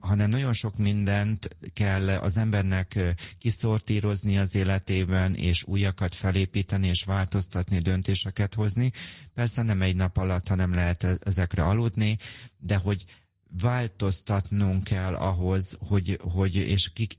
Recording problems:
high frequencies cut off; severe; nothing above 4 kHz
garbled, watery; slightly

